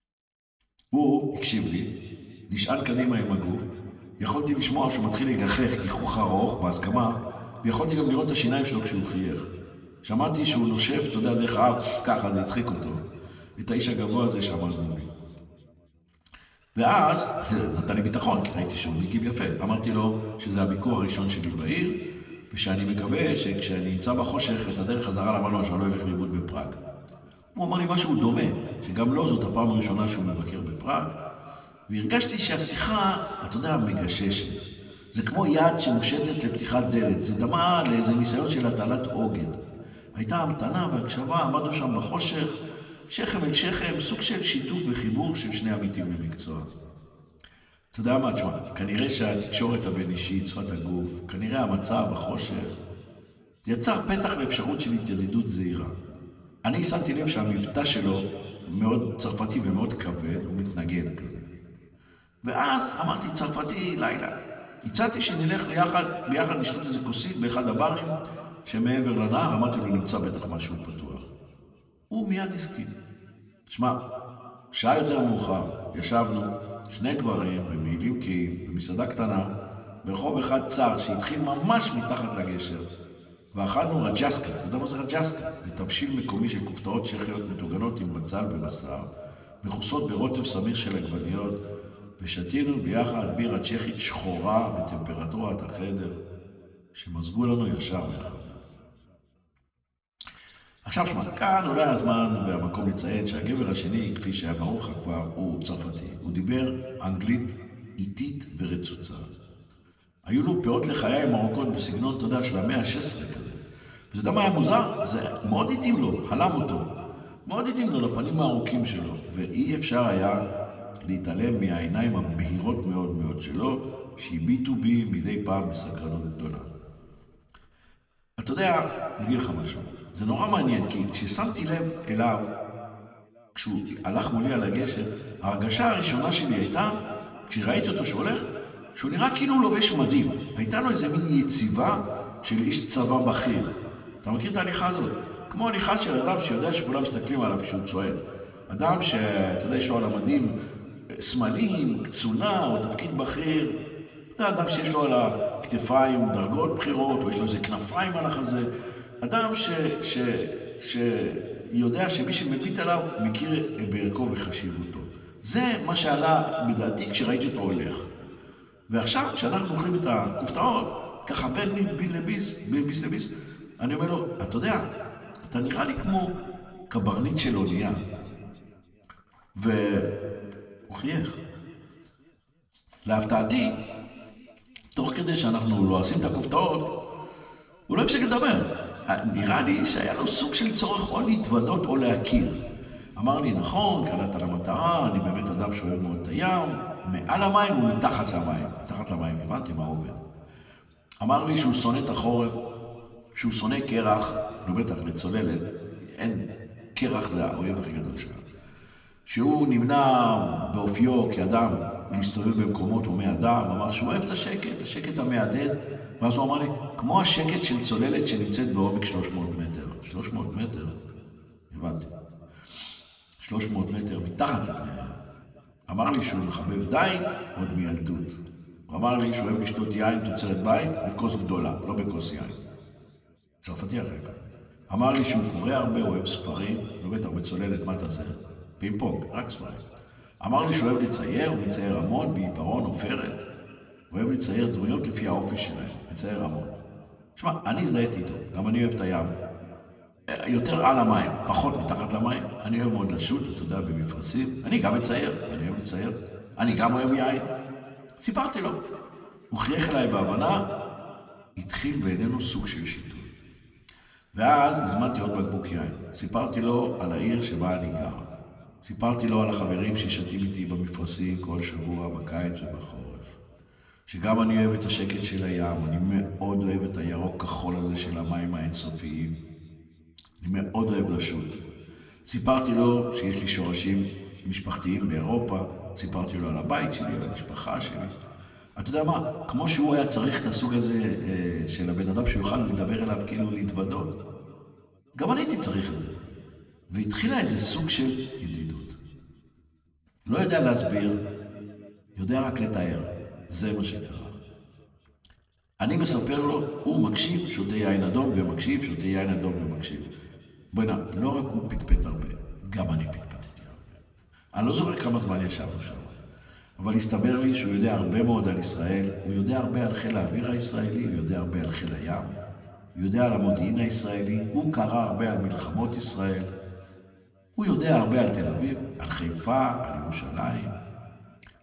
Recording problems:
off-mic speech; far
high frequencies cut off; severe; nothing above 4 kHz
room echo; noticeable; dies away in 1.9 s

